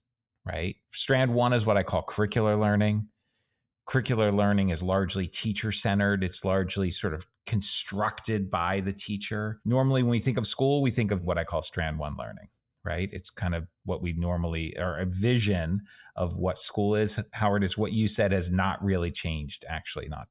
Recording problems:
high frequencies cut off; severe; nothing above 4 kHz

